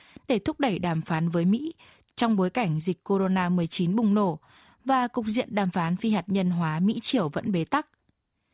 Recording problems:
high frequencies cut off; severe; nothing above 4 kHz

